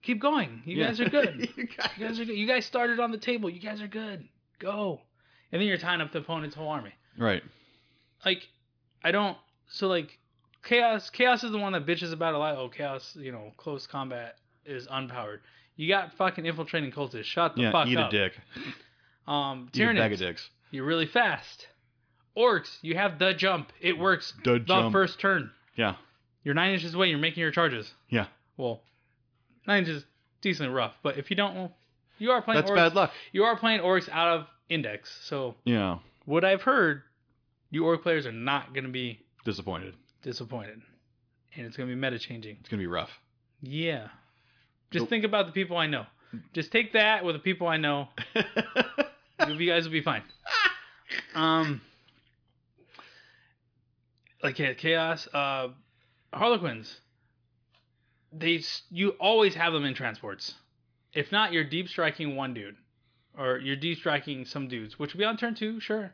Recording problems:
high frequencies cut off; noticeable; nothing above 5.5 kHz

